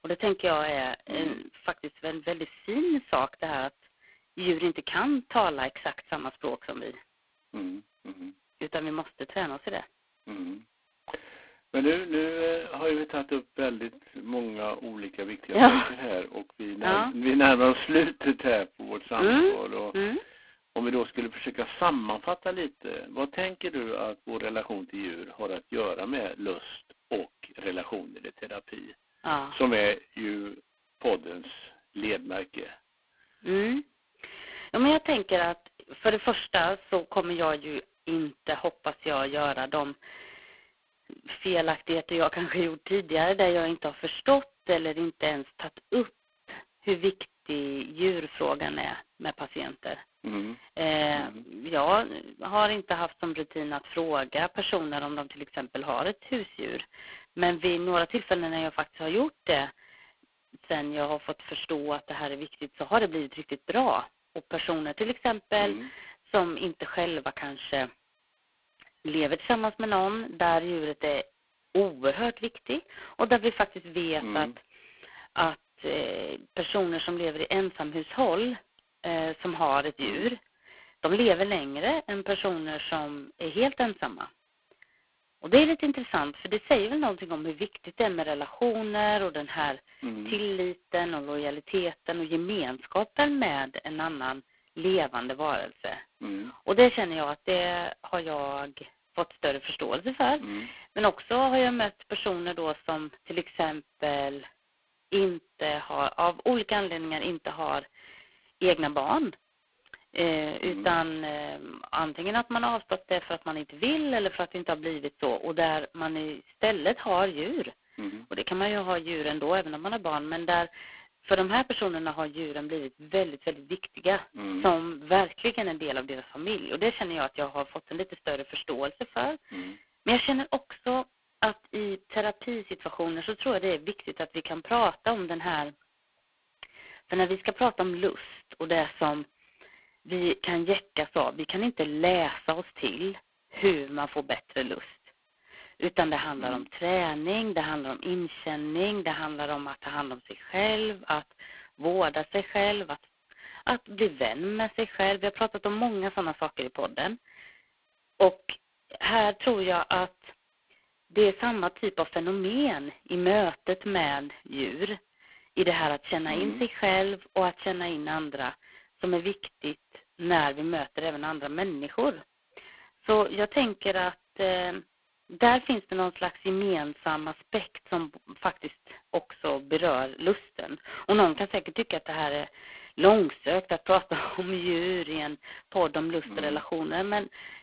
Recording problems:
phone-call audio; poor line; nothing above 3.5 kHz

